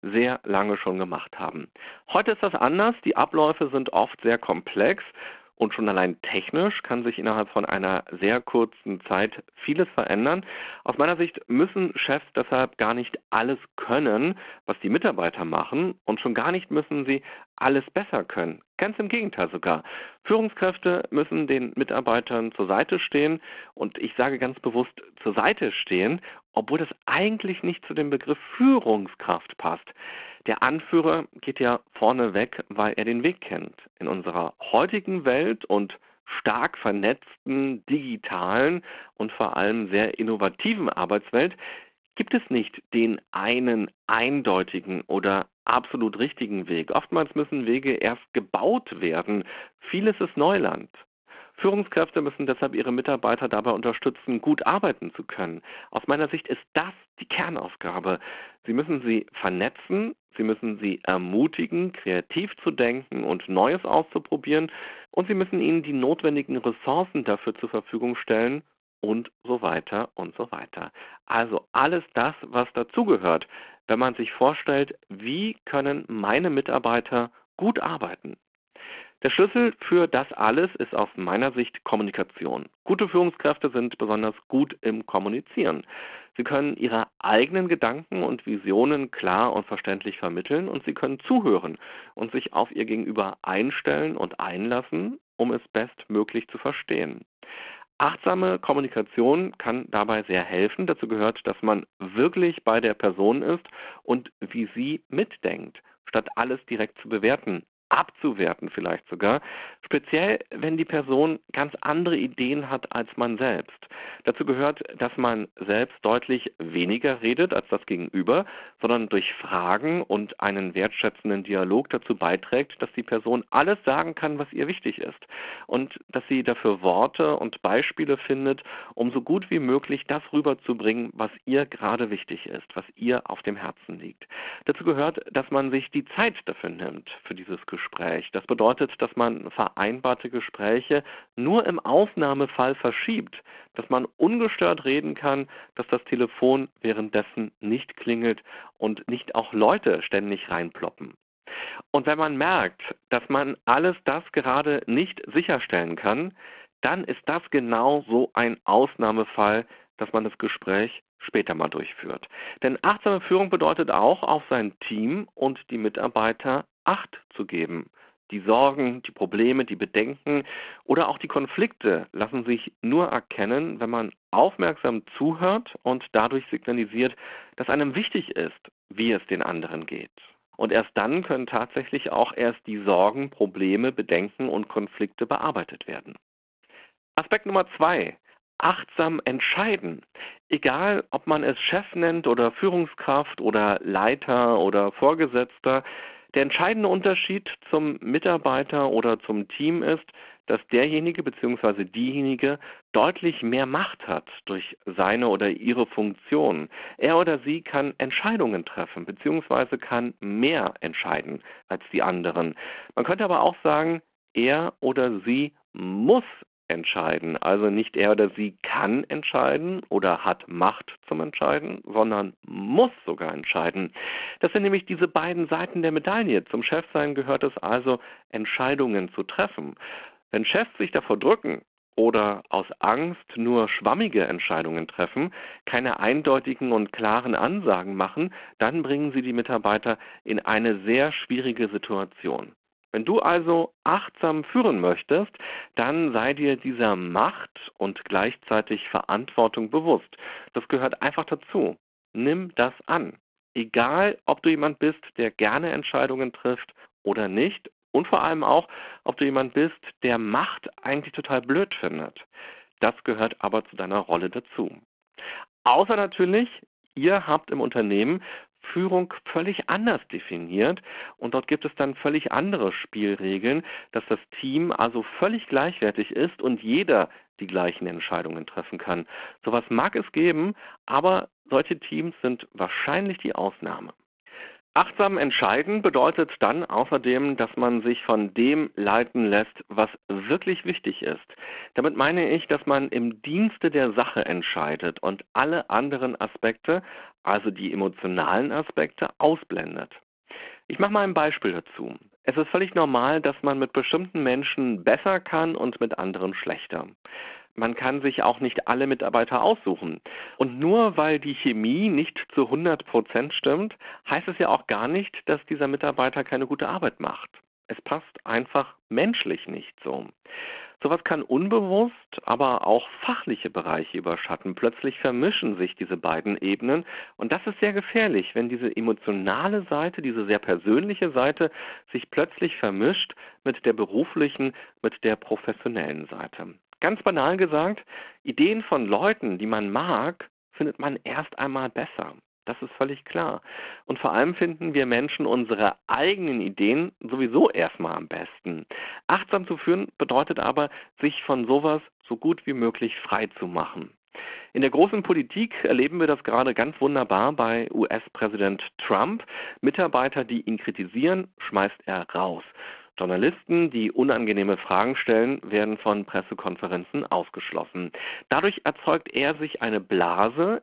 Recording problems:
phone-call audio

